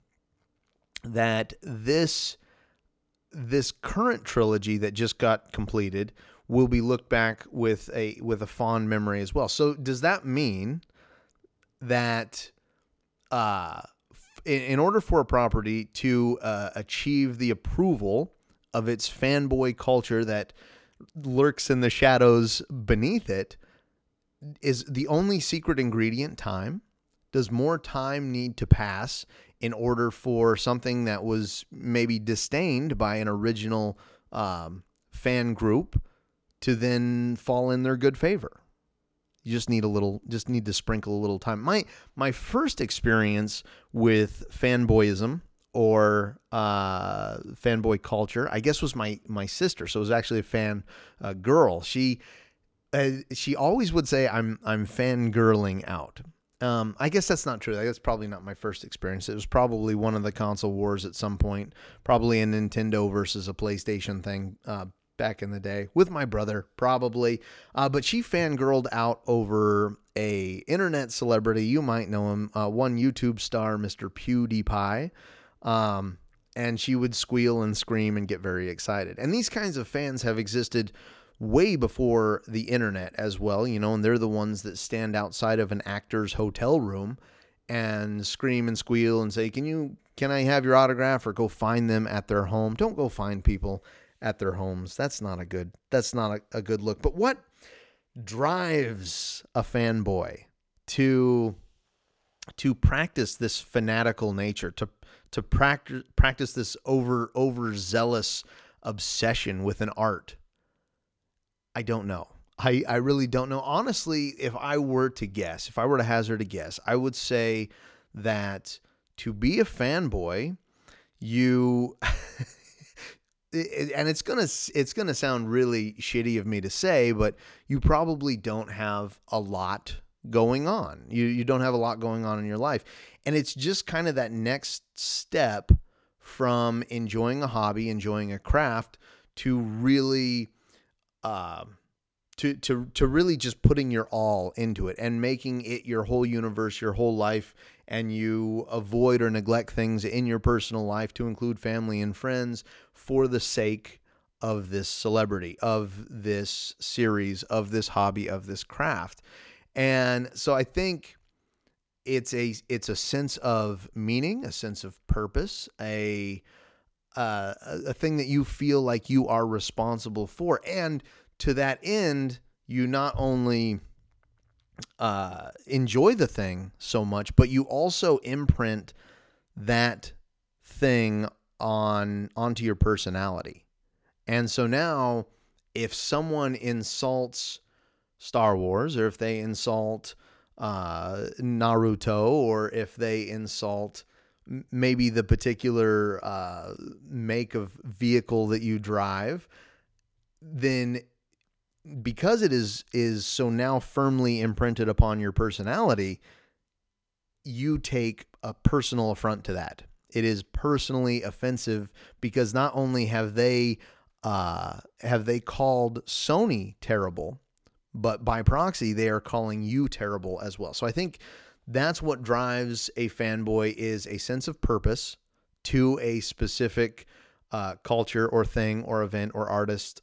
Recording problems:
high frequencies cut off; noticeable; nothing above 8 kHz

